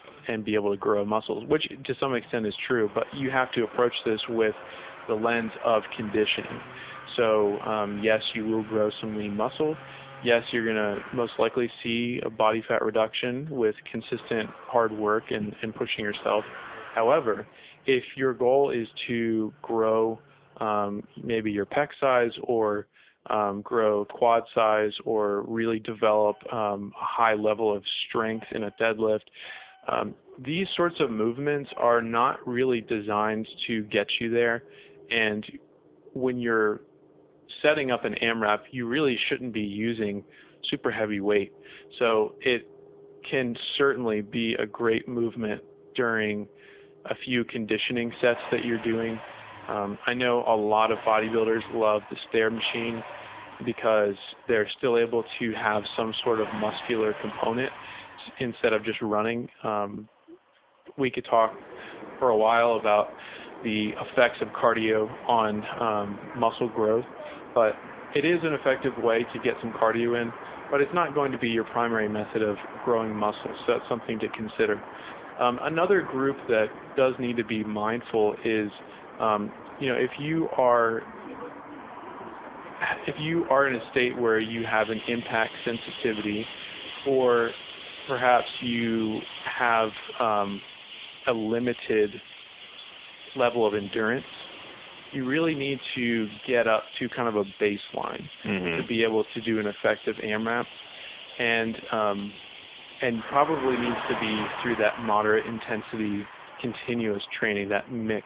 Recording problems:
phone-call audio; poor line; nothing above 3.5 kHz
traffic noise; noticeable; throughout; 15 dB below the speech

